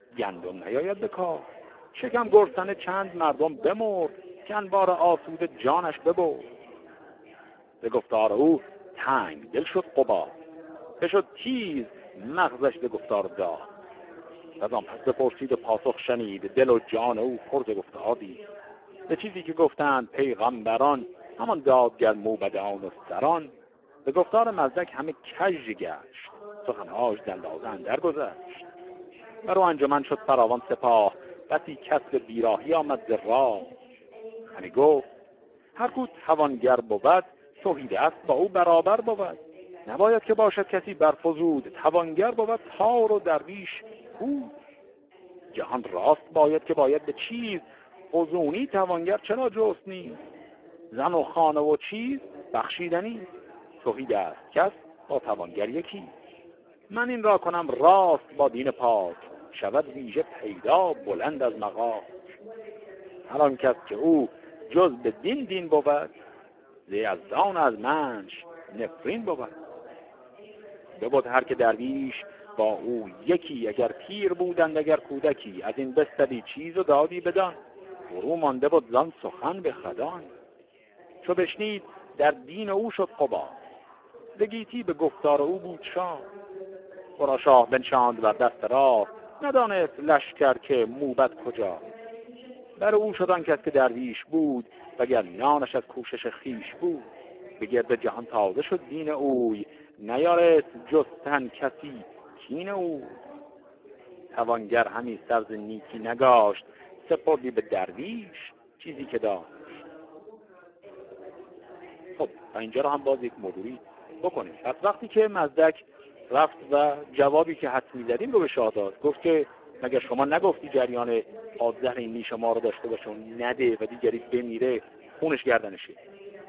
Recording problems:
phone-call audio; poor line
background chatter; faint; throughout; 4 voices, 20 dB below the speech

